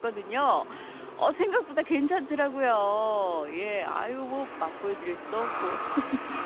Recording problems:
phone-call audio
traffic noise; loud; throughout; 10 dB below the speech

